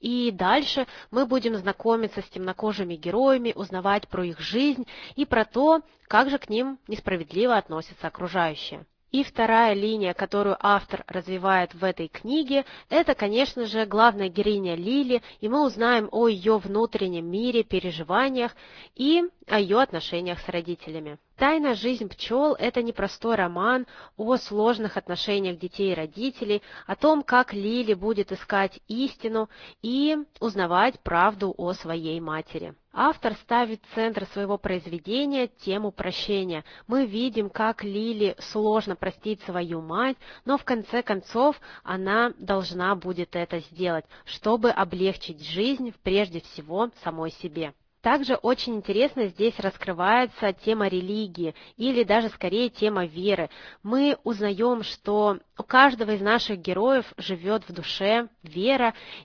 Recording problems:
high frequencies cut off; noticeable; nothing above 5.5 kHz
garbled, watery; slightly

